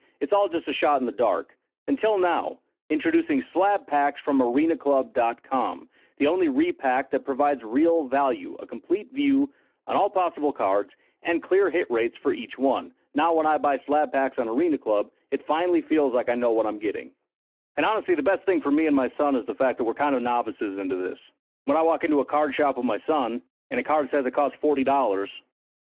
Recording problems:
phone-call audio

